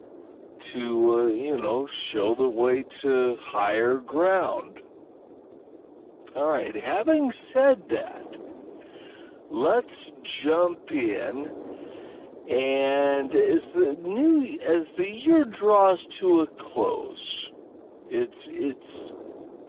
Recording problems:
phone-call audio; poor line; nothing above 3.5 kHz
wrong speed, natural pitch; too slow; 0.5 times normal speed
wind noise on the microphone; occasional gusts; 20 dB below the speech

